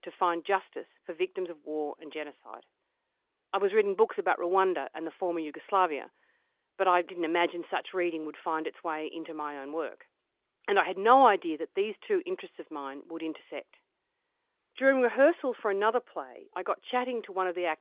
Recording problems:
phone-call audio; nothing above 3.5 kHz

